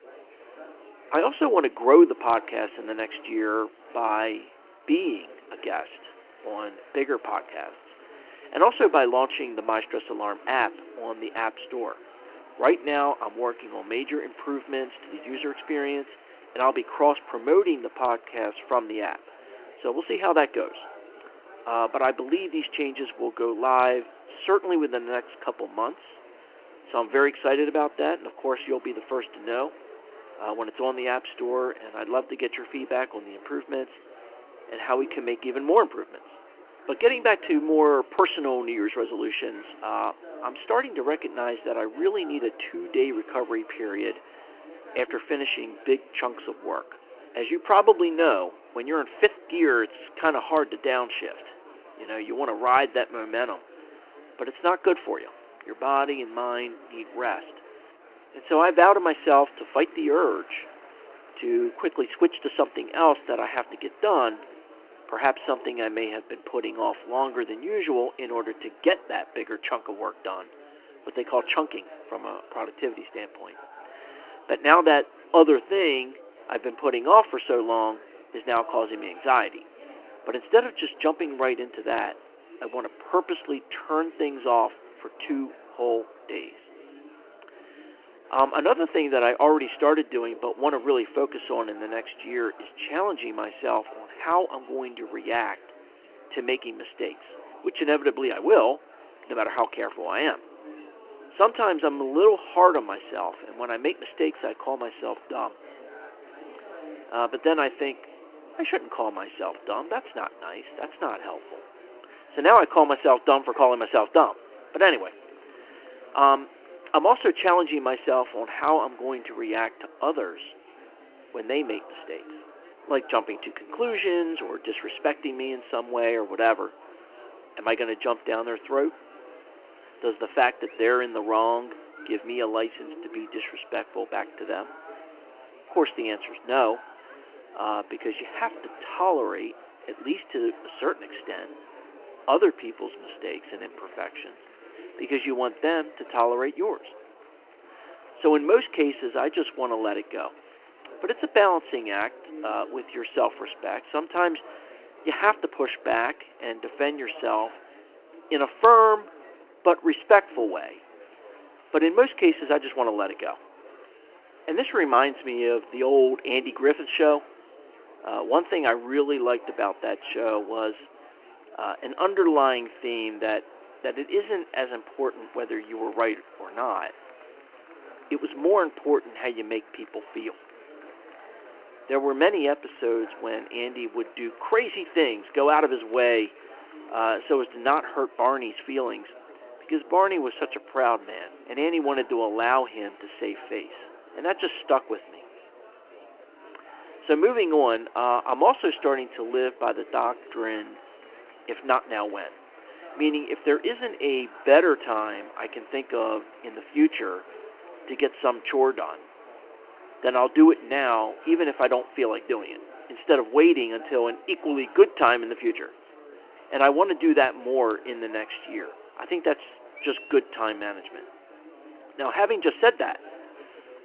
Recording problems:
phone-call audio
murmuring crowd; faint; throughout; 25 dB below the speech

